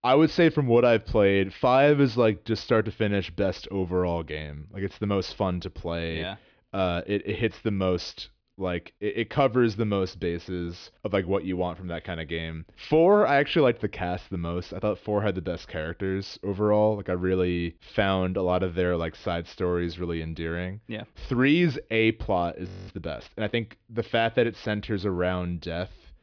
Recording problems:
high frequencies cut off; noticeable; nothing above 5.5 kHz
audio freezing; at 23 s

